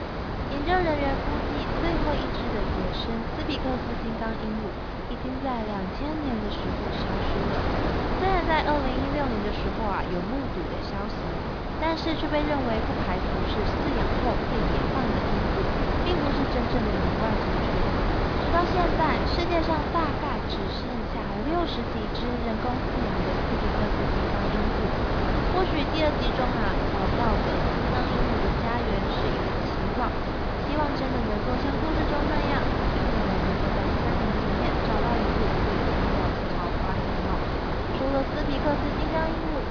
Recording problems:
high frequencies cut off; noticeable; nothing above 5.5 kHz
wind noise on the microphone; heavy; 2 dB above the speech
crackling; very faint; from 7.5 to 10 s, at 22 s and from 35 to 38 s; 25 dB below the speech

